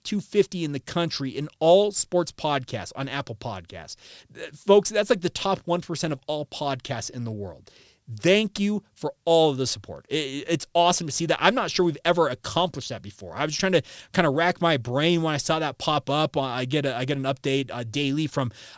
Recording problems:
high frequencies cut off; noticeable; nothing above 8 kHz

